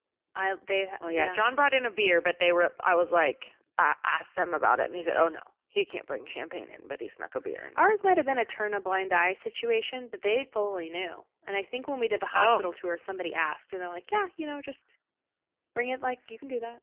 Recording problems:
phone-call audio; poor line; nothing above 3 kHz

